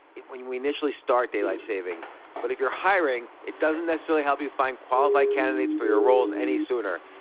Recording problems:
phone-call audio
traffic noise; faint; throughout; 20 dB below the speech
footsteps; noticeable; from 1.5 to 2.5 s; peak 8 dB below the speech
siren; loud; from 5 to 6.5 s; peak 3 dB above the speech

